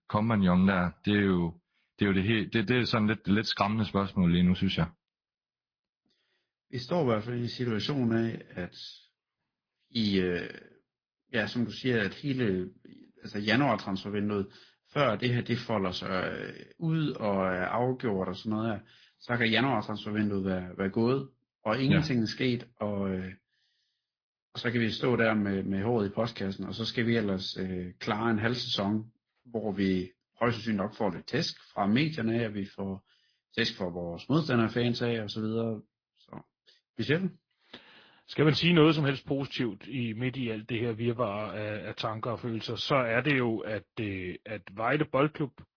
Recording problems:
high frequencies cut off; noticeable; nothing above 5 kHz
garbled, watery; slightly

